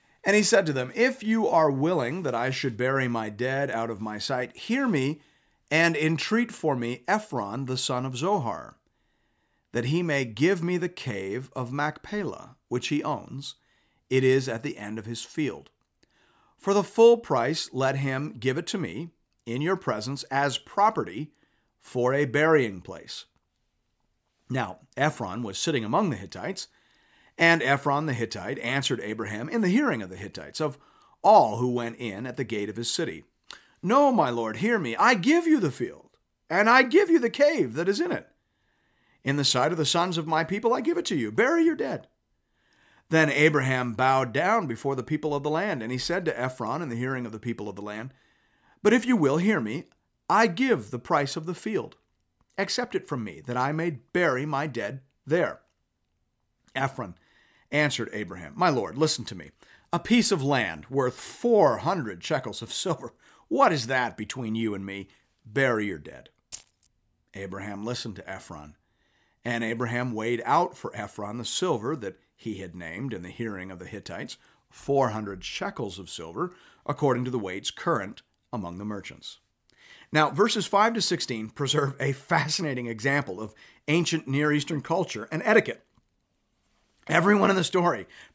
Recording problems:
high frequencies cut off; noticeable; nothing above 8 kHz
jangling keys; faint; at 1:07; peak 15 dB below the speech

